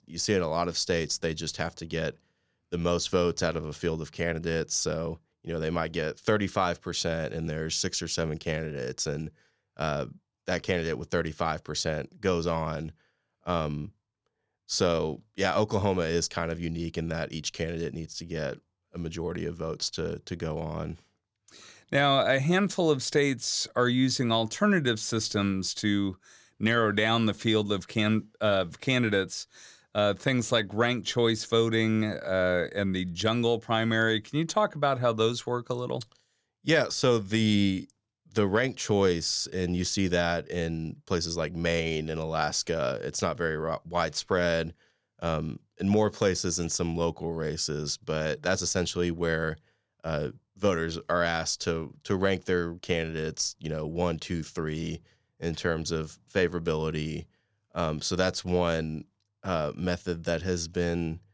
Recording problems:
high frequencies cut off; noticeable; nothing above 8 kHz

